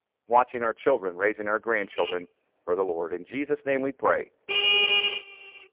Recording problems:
phone-call audio; poor line
traffic noise; very loud; from 2 s on; 4 dB above the speech

